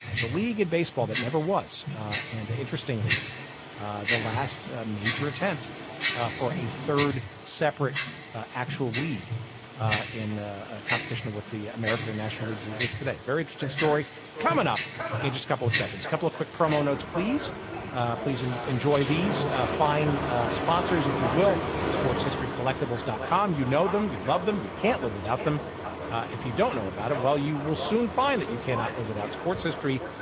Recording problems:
echo of what is said; strong; from 12 s on; 540 ms later, 10 dB below the speech
high frequencies cut off; severe; nothing above 4 kHz
garbled, watery; slightly
household noises; loud; throughout; 4 dB below the speech

